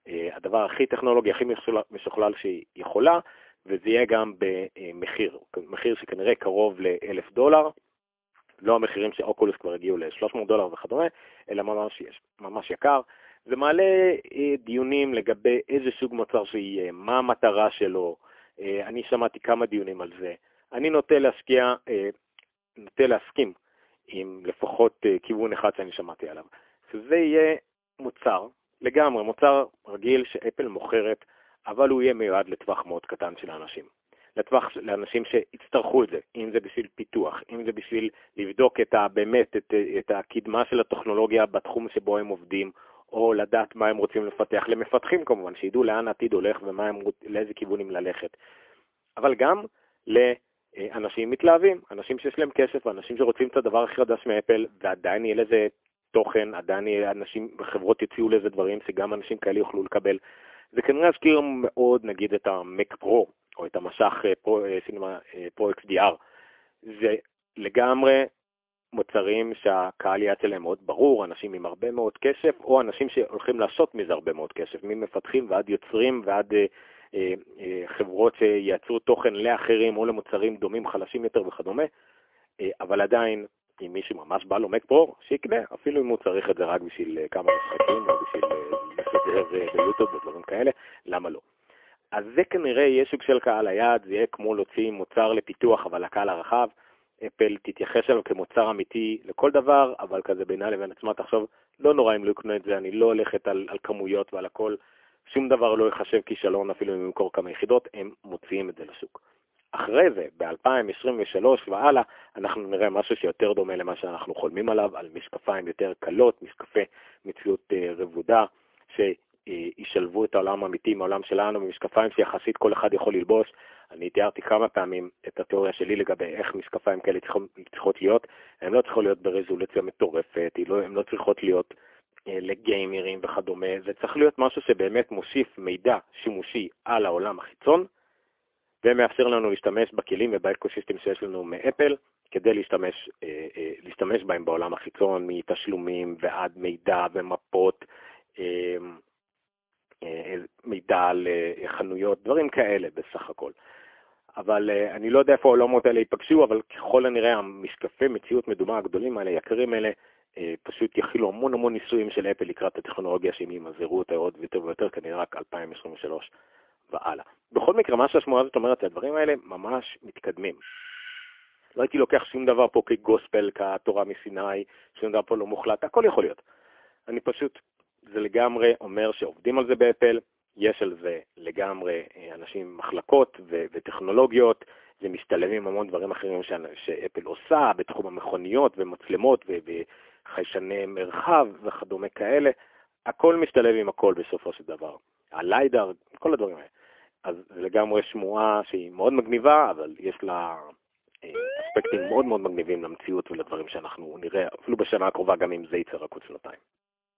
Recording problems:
phone-call audio; poor line; nothing above 3.5 kHz
clattering dishes; loud; from 1:27 to 1:30; peak 3 dB above the speech
doorbell; faint; at 2:51; peak 15 dB below the speech
siren; noticeable; at 3:21; peak 7 dB below the speech

